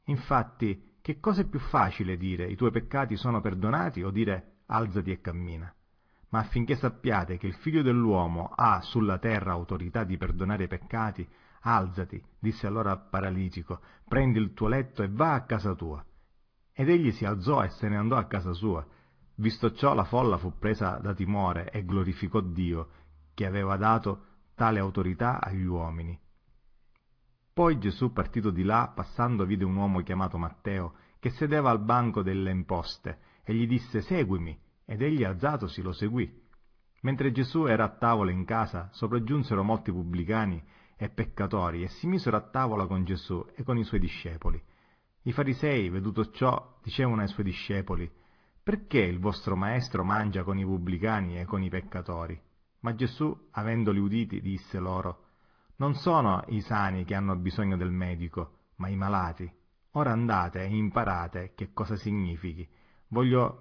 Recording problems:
high frequencies cut off; noticeable; nothing above 5 kHz
garbled, watery; slightly
muffled; very slightly; fading above 3.5 kHz

